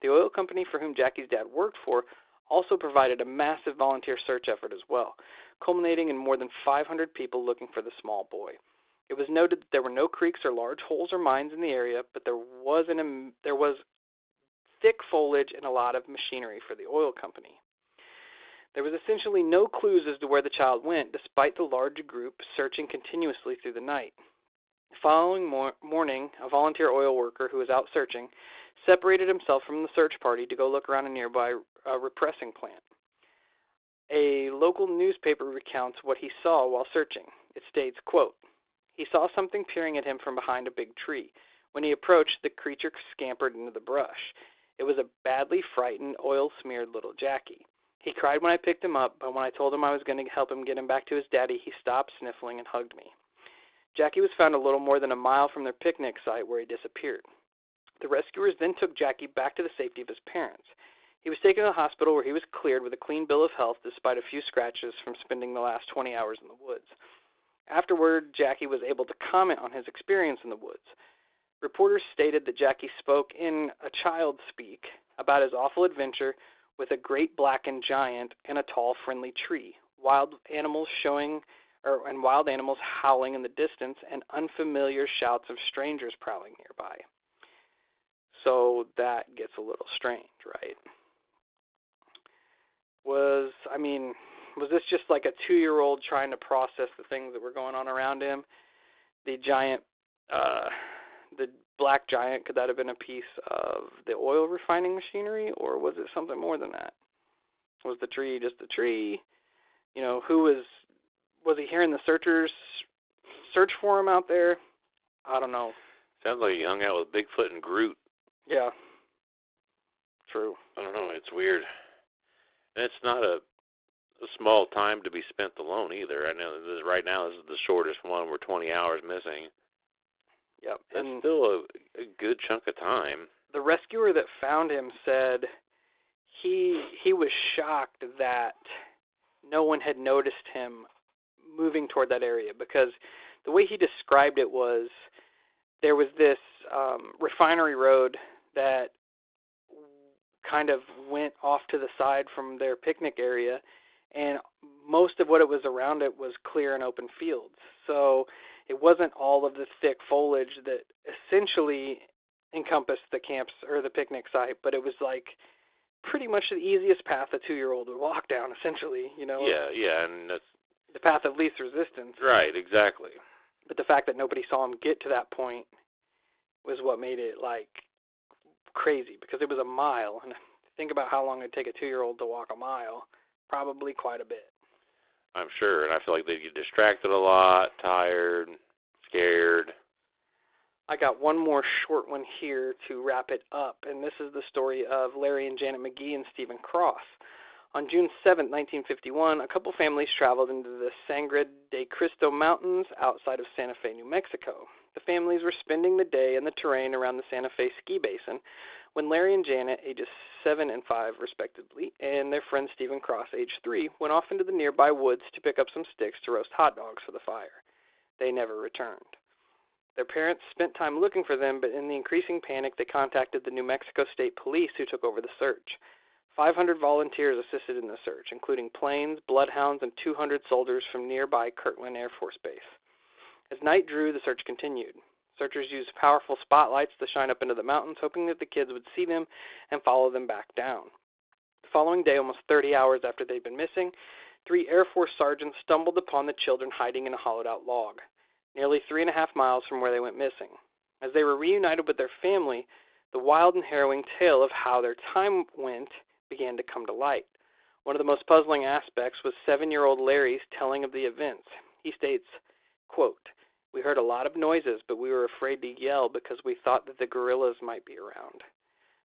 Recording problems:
phone-call audio

